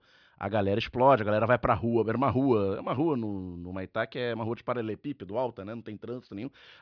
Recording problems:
high frequencies cut off; noticeable; nothing above 5.5 kHz

